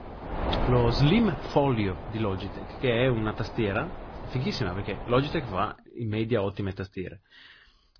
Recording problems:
garbled, watery; slightly; nothing above 5 kHz
high frequencies cut off; slight
wind noise on the microphone; heavy; until 5.5 s; 8 dB below the speech

